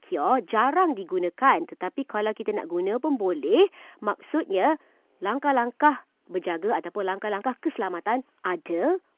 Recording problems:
phone-call audio

